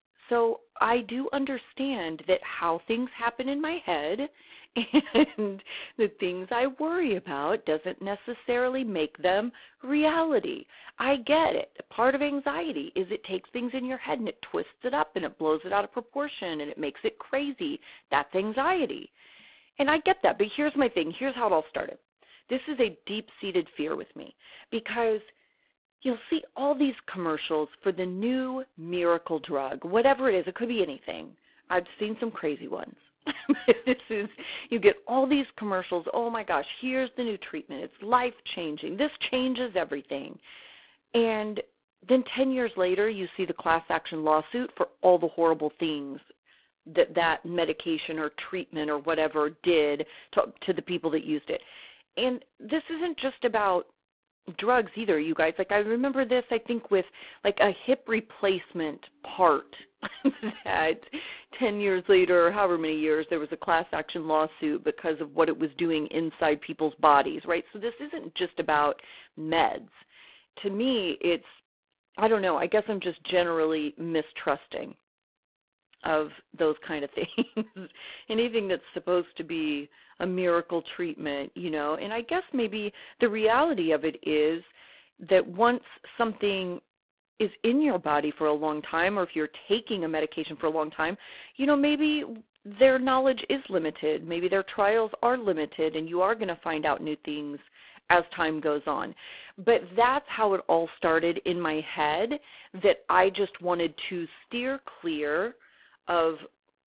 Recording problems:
phone-call audio; poor line

